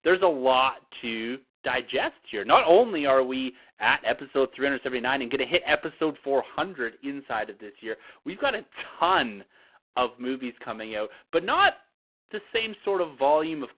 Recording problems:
phone-call audio; poor line

